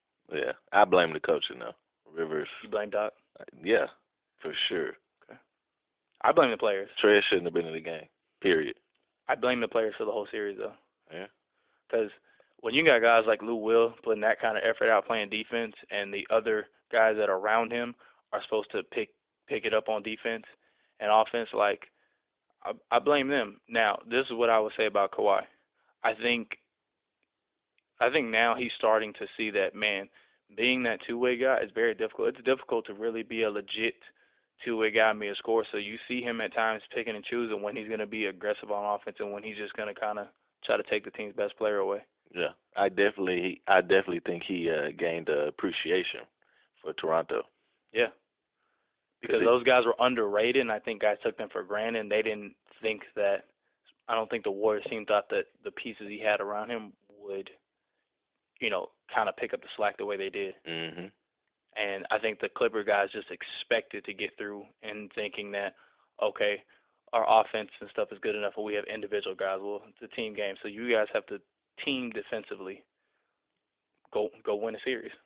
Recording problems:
phone-call audio; nothing above 3.5 kHz

